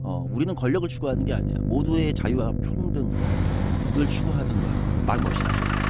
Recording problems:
high frequencies cut off; severe; nothing above 4 kHz
electrical hum; loud; from 1 s on; 50 Hz, 5 dB below the speech
traffic noise; loud; from 3 s on; 2 dB below the speech
low rumble; noticeable; throughout; 10 dB below the speech
uneven, jittery; strongly; from 0.5 to 5.5 s

